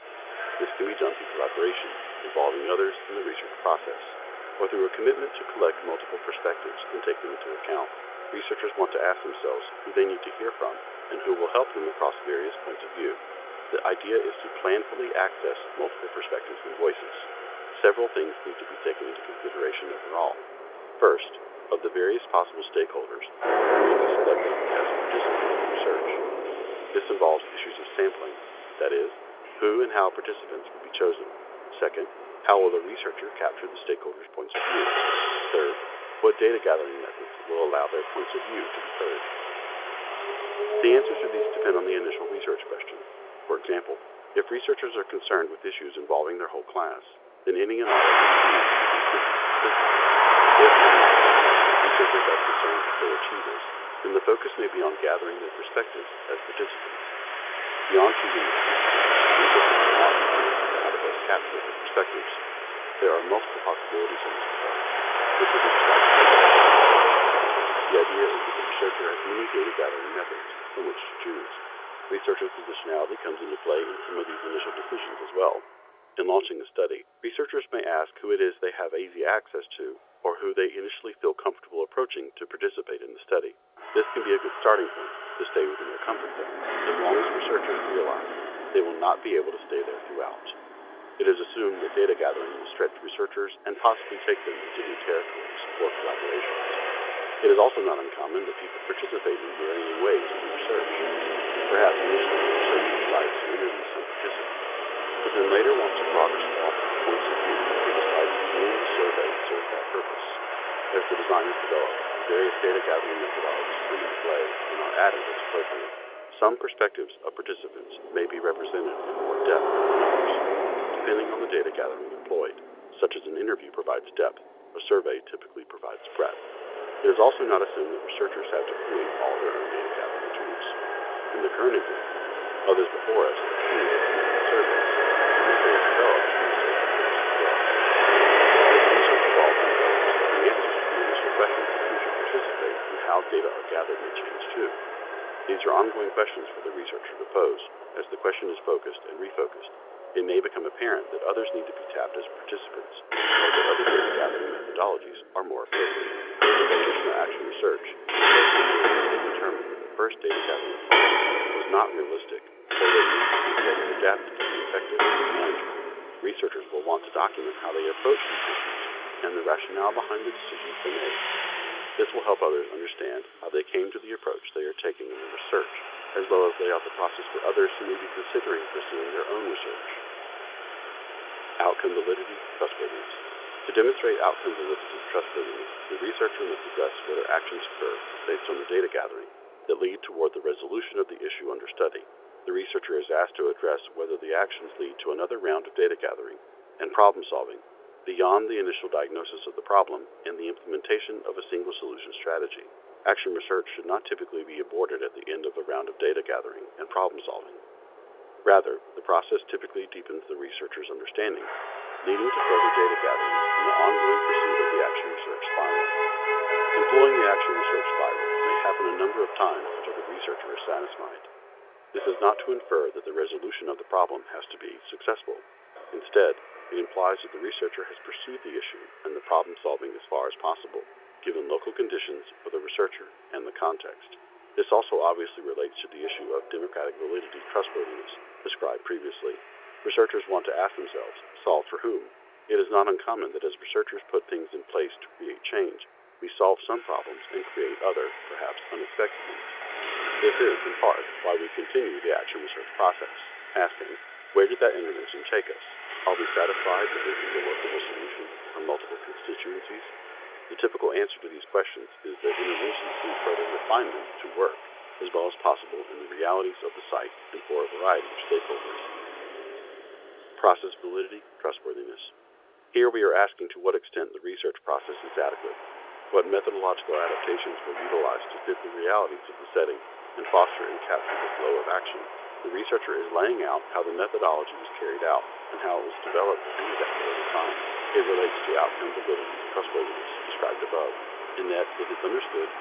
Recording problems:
phone-call audio; nothing above 3.5 kHz
traffic noise; very loud; throughout; 3 dB above the speech

